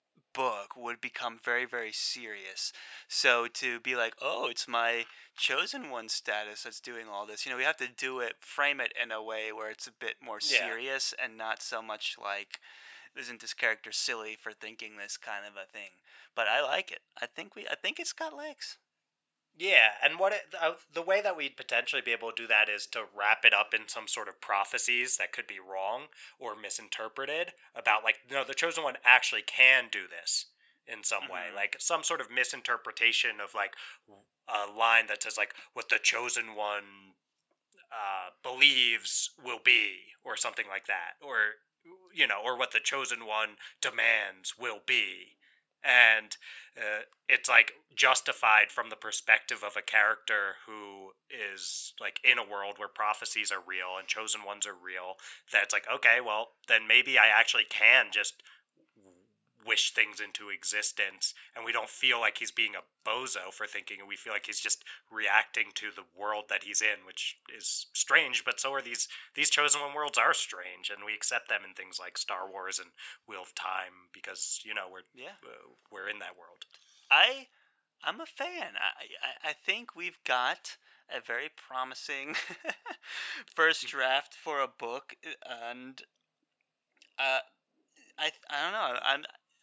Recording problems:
thin; very; fading below 850 Hz
high frequencies cut off; noticeable; nothing above 8 kHz

